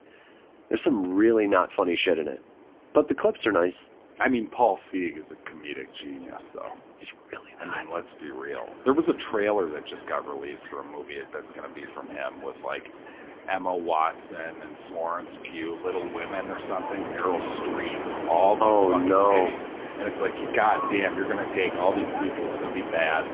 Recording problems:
phone-call audio; poor line; nothing above 3.5 kHz
wind in the background; loud; throughout; 9 dB below the speech

